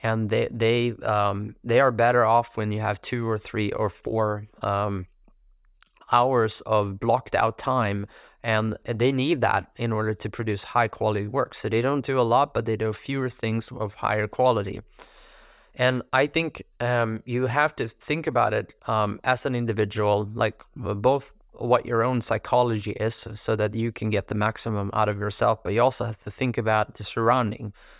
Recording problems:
high frequencies cut off; severe; nothing above 4 kHz

